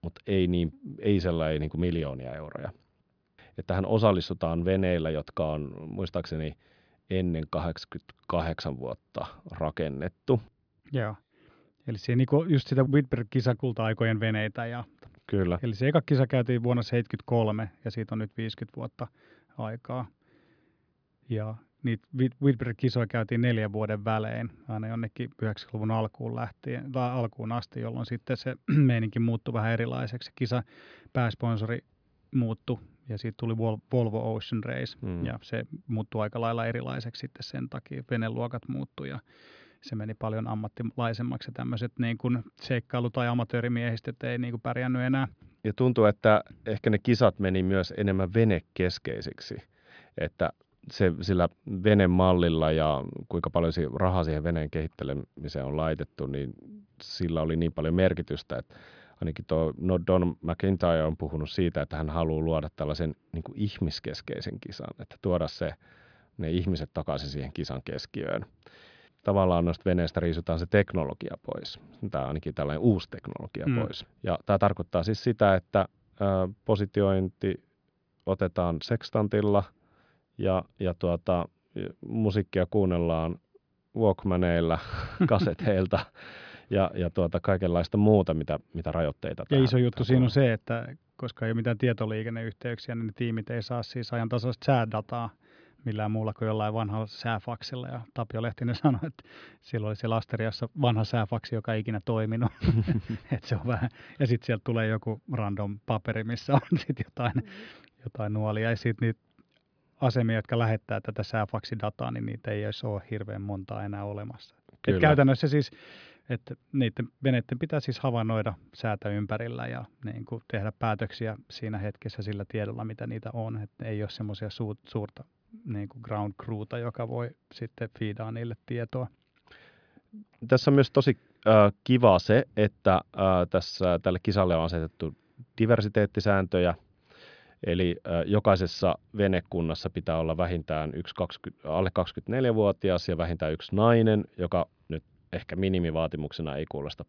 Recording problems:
high frequencies cut off; noticeable; nothing above 5.5 kHz

